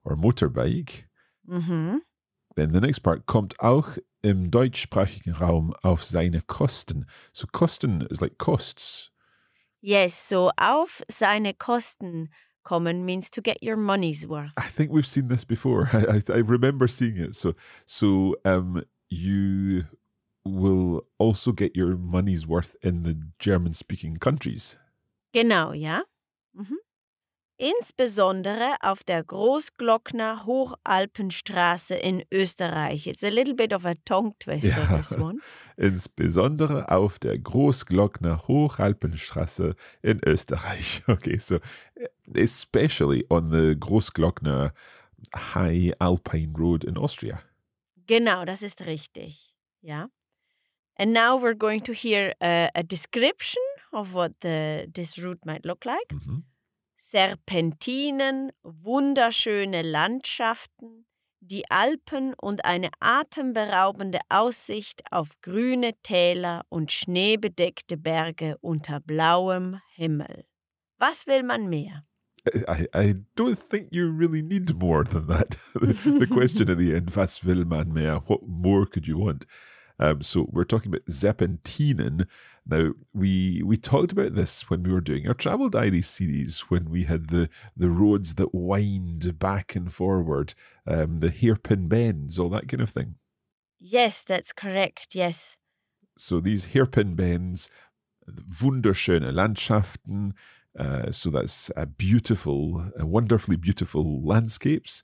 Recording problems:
high frequencies cut off; severe; nothing above 4 kHz

